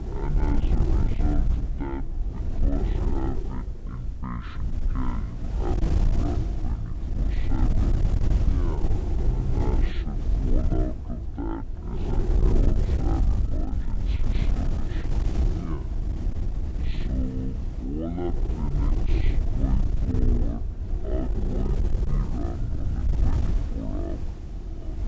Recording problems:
wrong speed and pitch; too slow and too low; 0.5 times normal speed
high frequencies cut off; slight; nothing above 8 kHz
wind noise on the microphone; heavy; 1 dB below the speech

